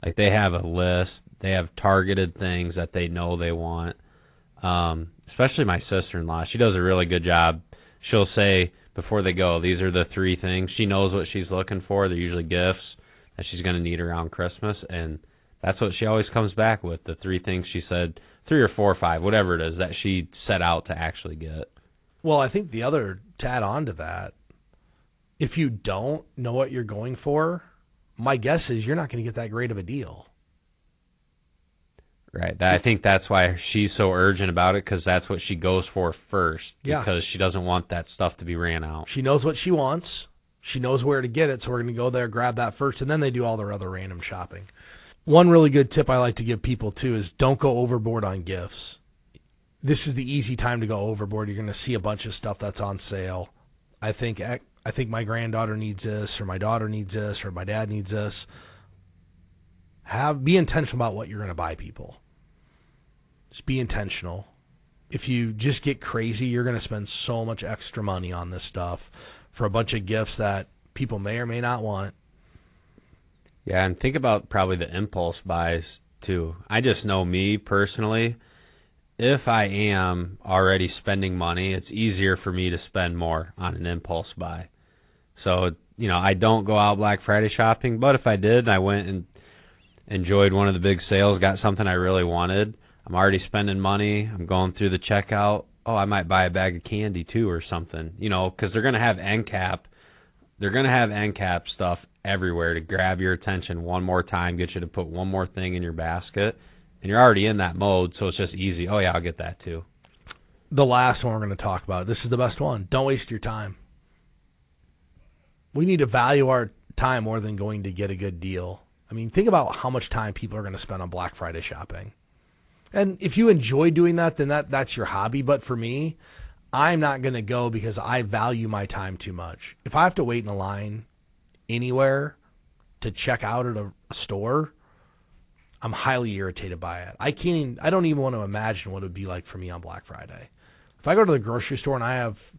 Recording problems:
high frequencies cut off; severe; nothing above 4 kHz
garbled, watery; slightly

